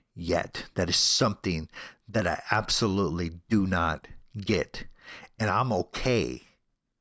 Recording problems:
high frequencies cut off; noticeable; nothing above 8 kHz

